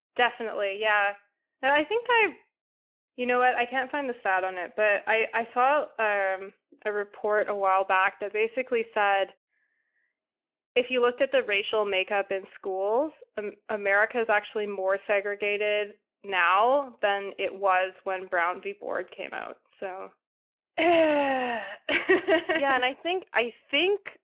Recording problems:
phone-call audio

